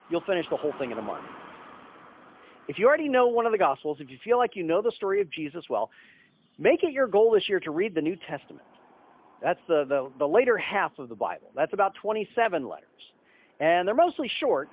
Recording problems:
phone-call audio; poor line; nothing above 3.5 kHz
traffic noise; faint; throughout; 25 dB below the speech

